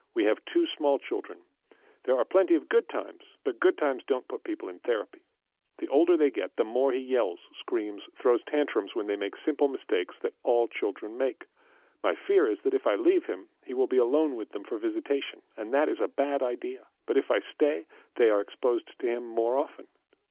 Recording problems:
phone-call audio

